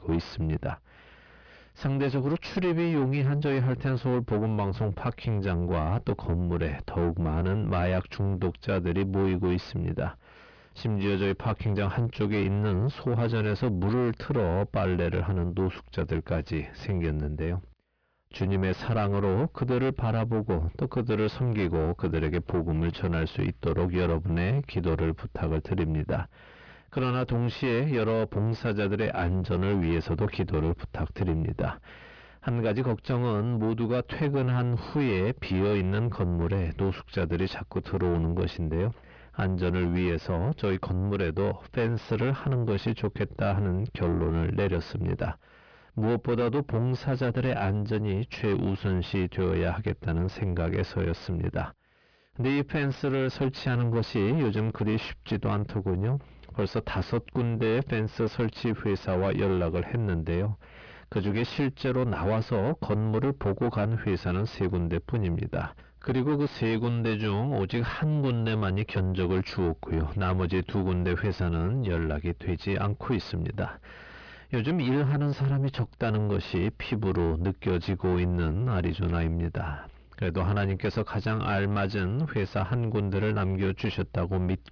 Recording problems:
distortion; heavy; 5 dB below the speech
high frequencies cut off; noticeable; nothing above 5.5 kHz

